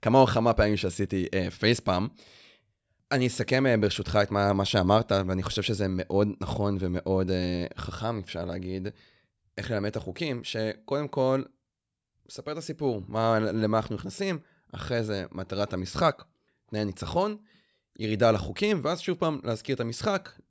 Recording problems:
high frequencies cut off; noticeable; nothing above 8 kHz

